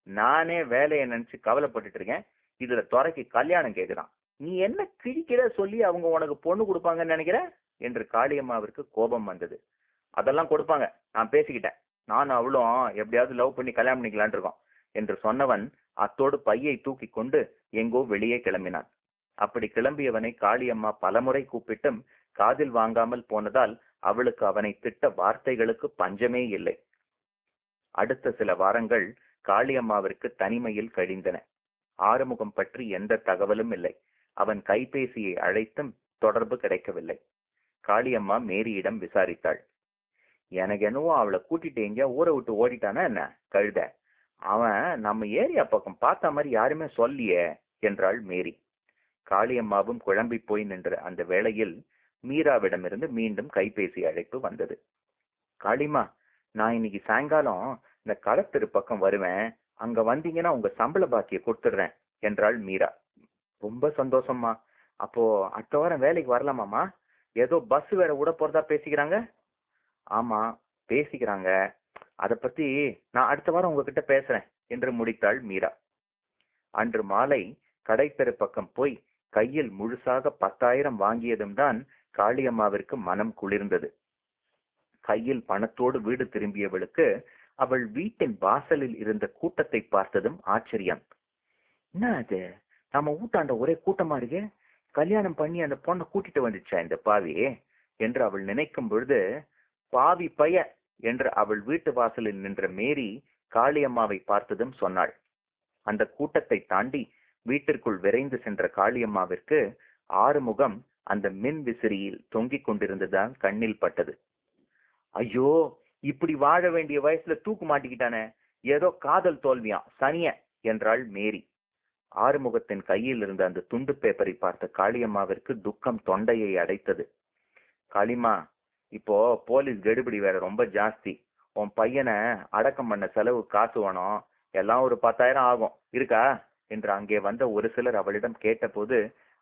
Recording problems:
phone-call audio; poor line
muffled; very slightly; fading above 3.5 kHz

